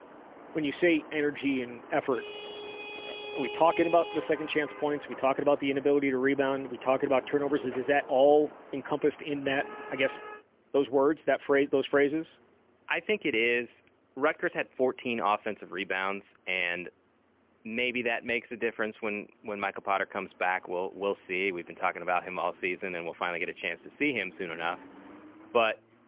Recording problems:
phone-call audio; poor line; nothing above 3 kHz
traffic noise; noticeable; throughout; 15 dB below the speech

